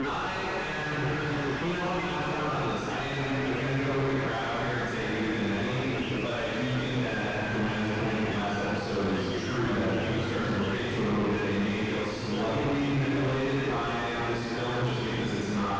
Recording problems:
distortion; heavy; 2 dB below the speech
room echo; strong; dies away in 2.5 s
off-mic speech; far
high frequencies cut off; noticeable; nothing above 8 kHz
voice in the background; loud; throughout; 3 dB below the speech

